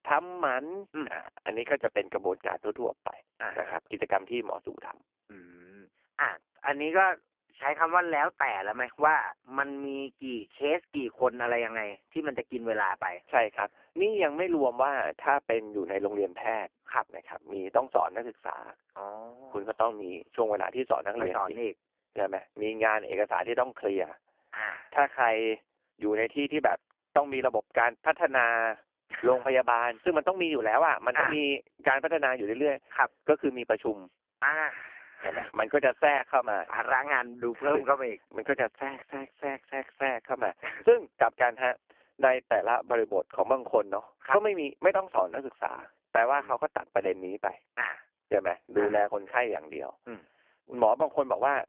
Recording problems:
phone-call audio; poor line; nothing above 3 kHz

